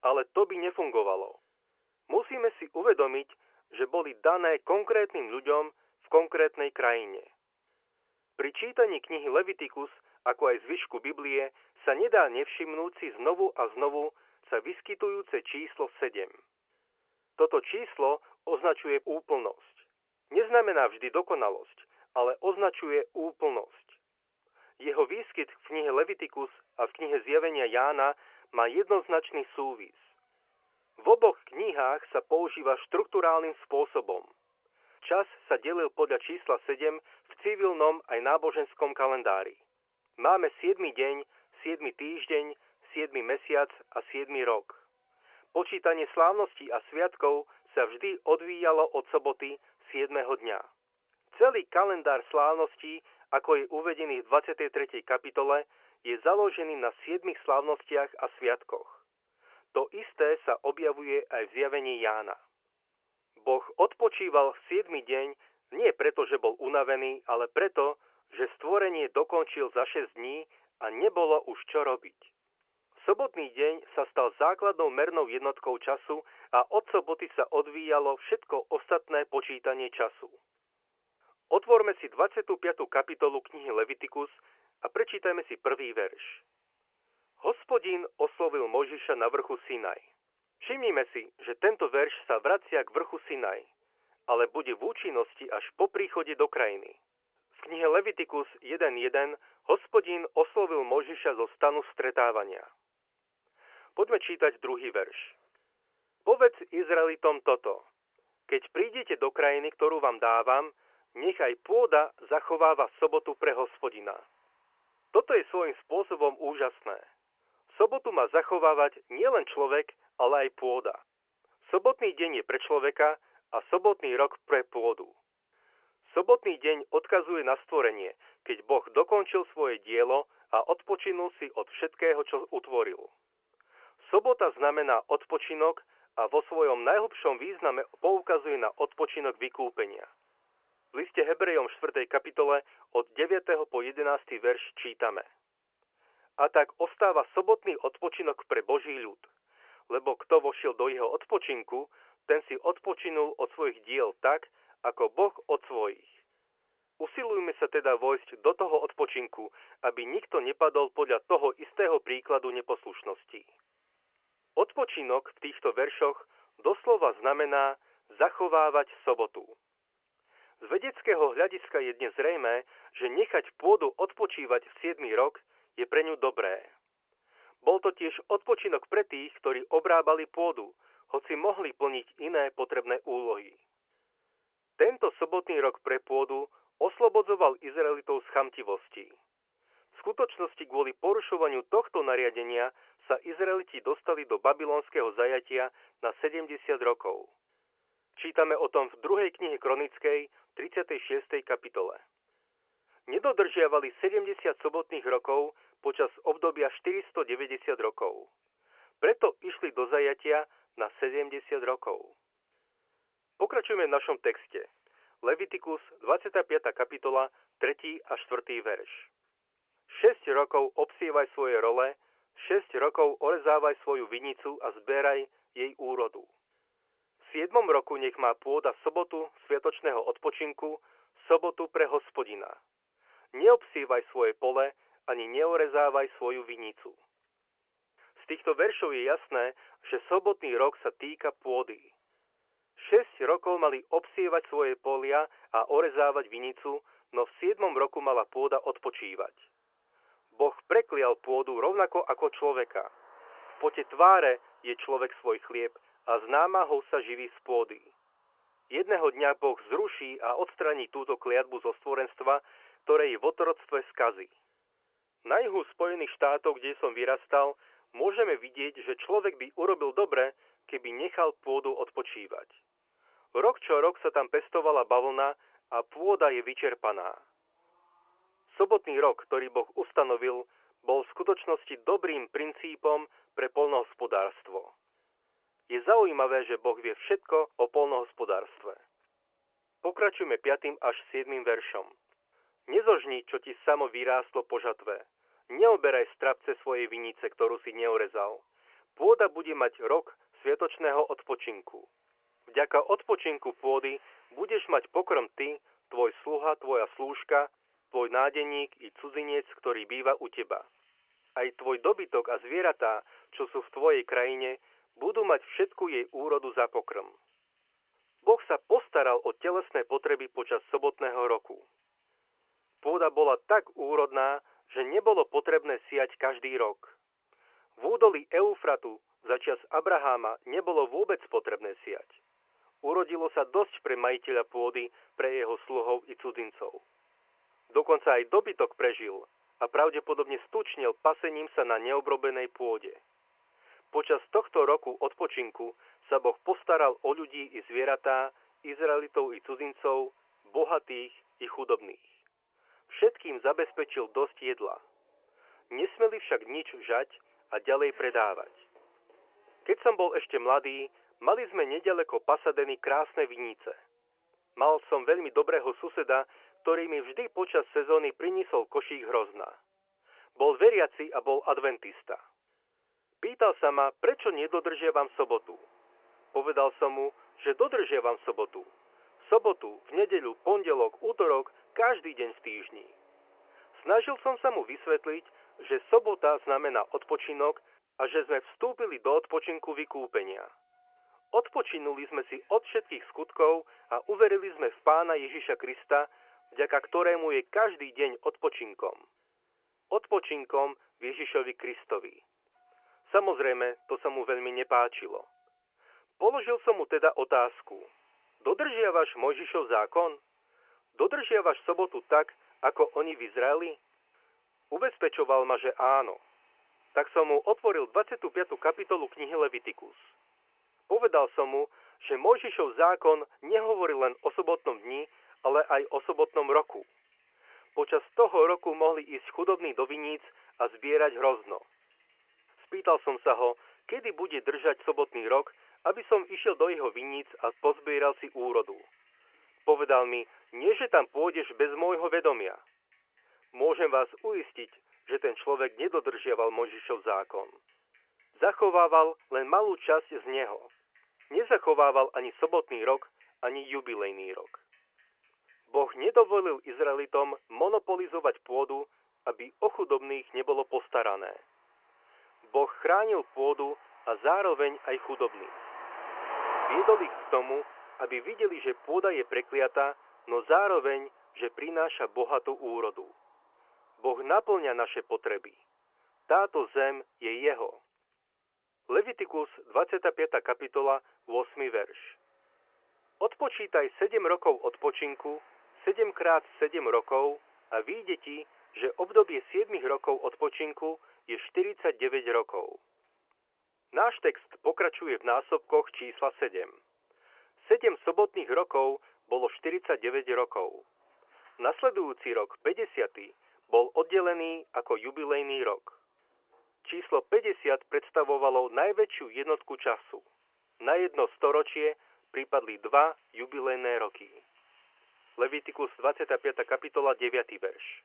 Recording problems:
phone-call audio
traffic noise; faint; throughout; 20 dB below the speech

